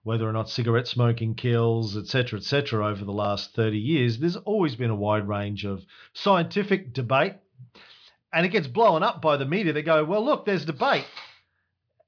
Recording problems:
high frequencies cut off; noticeable; nothing above 5.5 kHz

